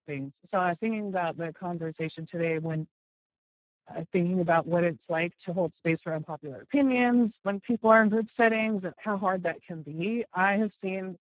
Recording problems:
garbled, watery; badly
high frequencies cut off; severe; nothing above 4 kHz

